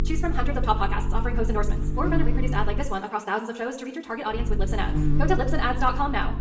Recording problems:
wrong speed, natural pitch; too fast; 1.8 times normal speed
high frequencies cut off; noticeable; nothing above 8 kHz
room echo; slight; dies away in 0.7 s
off-mic speech; somewhat distant
electrical hum; noticeable; until 3 s and from 4.5 s on; 50 Hz, 10 dB below the speech

